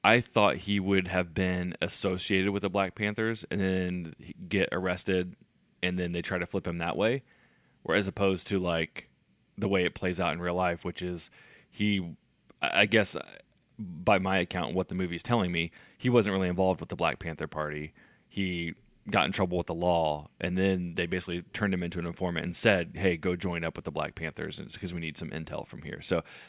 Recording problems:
high frequencies cut off; severe; nothing above 4 kHz

